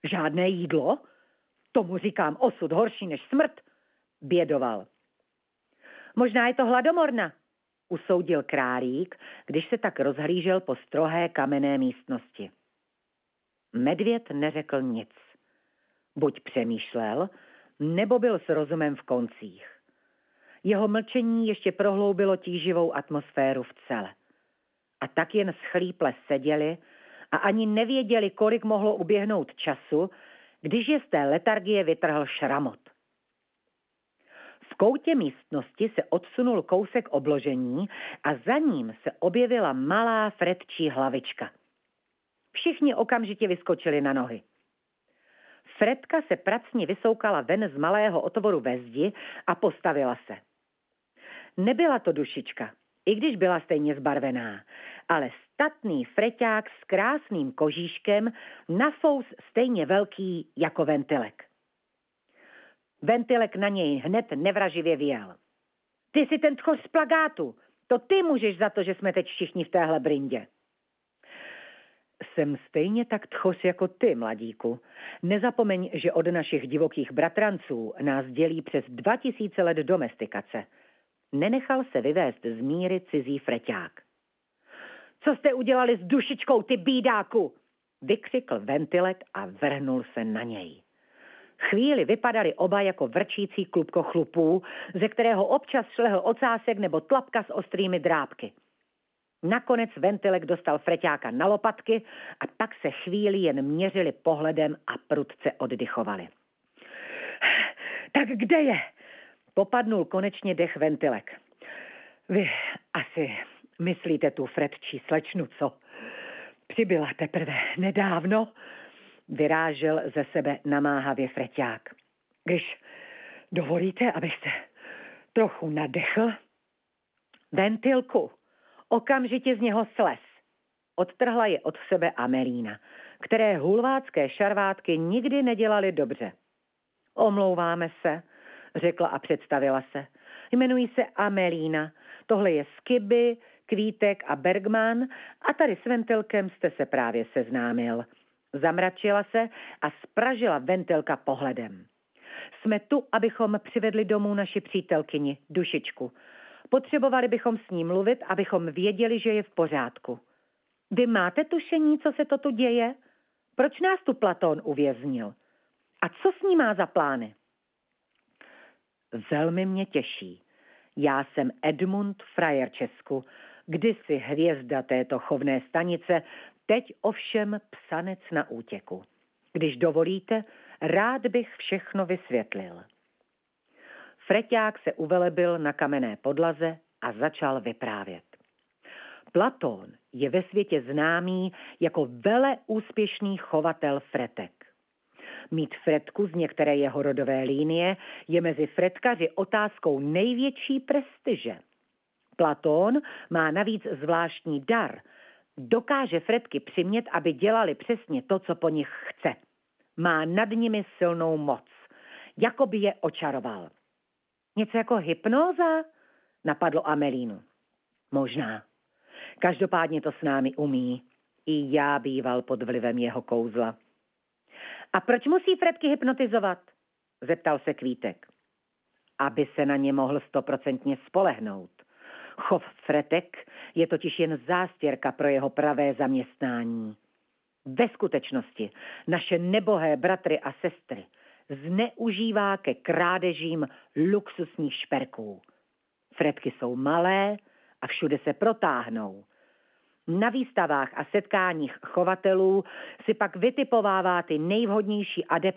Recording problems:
phone-call audio

